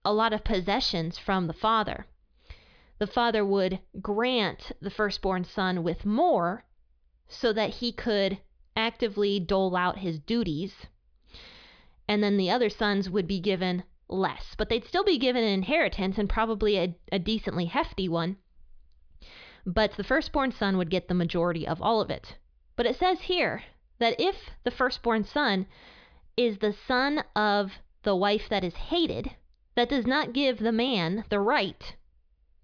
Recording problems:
high frequencies cut off; noticeable; nothing above 5.5 kHz

